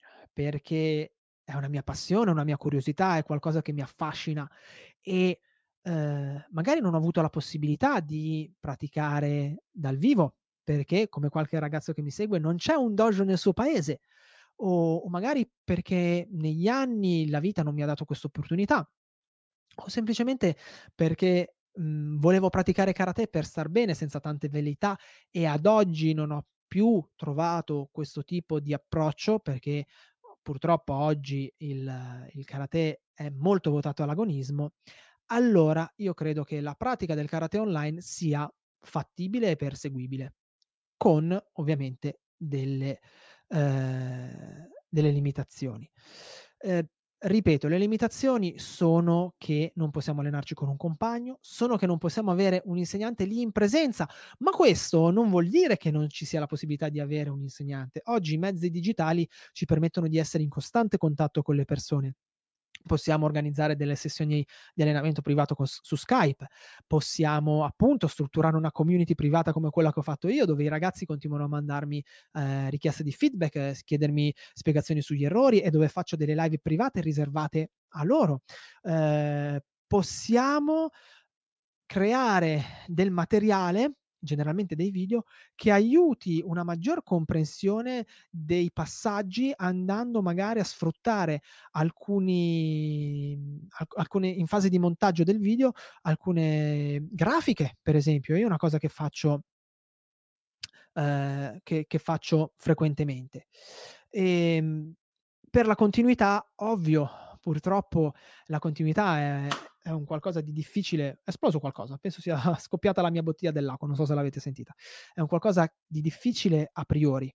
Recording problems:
high frequencies cut off; noticeable; nothing above 8 kHz

